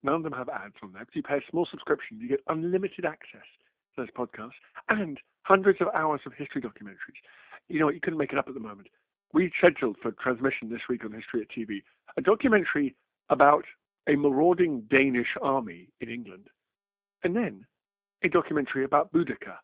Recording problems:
phone-call audio

